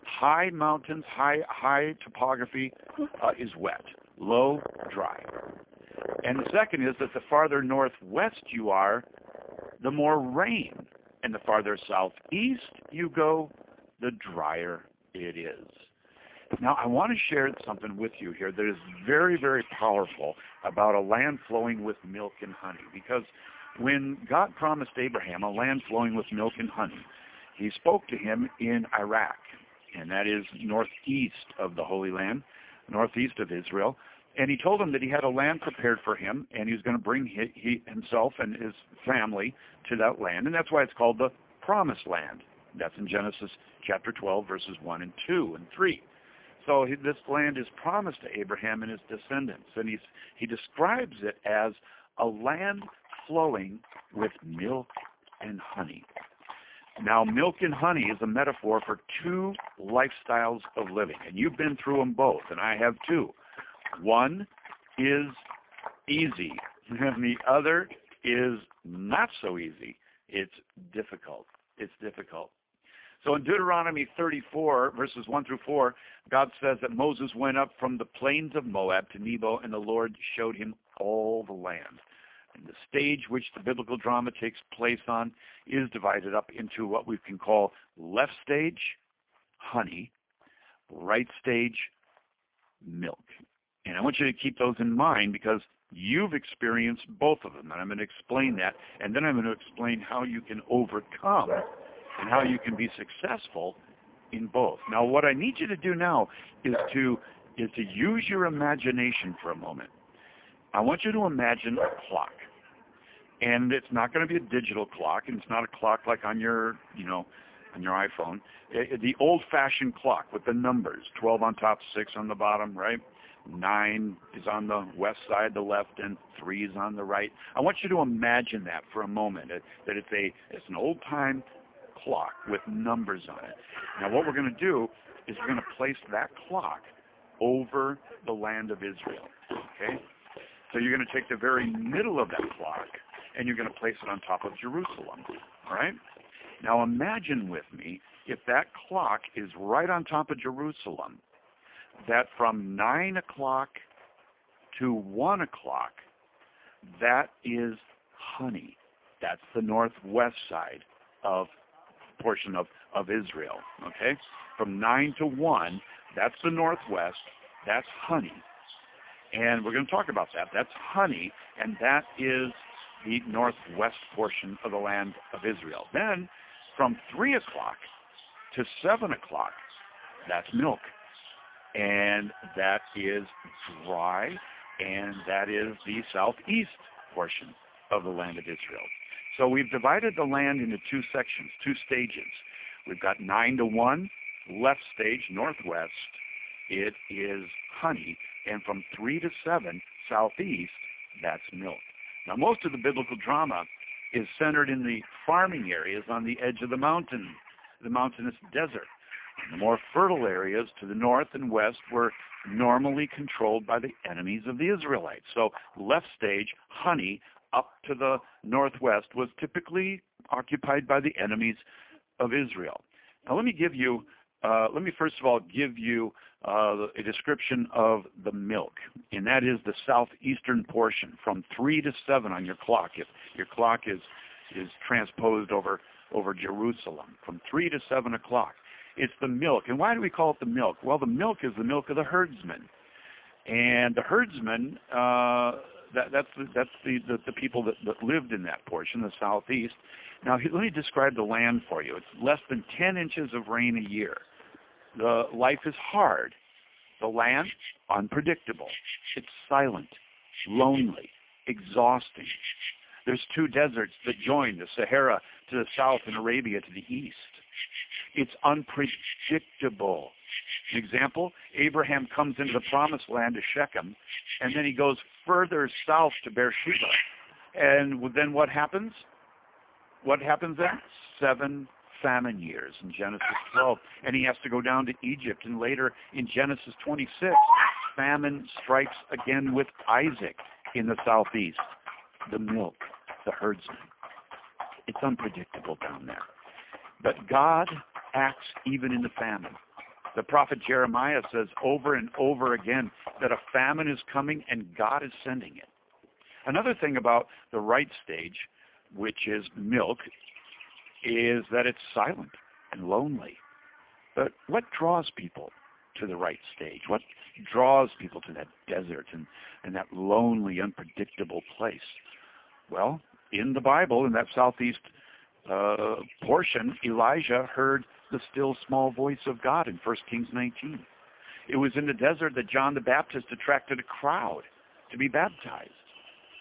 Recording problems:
phone-call audio; poor line
animal sounds; loud; throughout; 9 dB below the speech

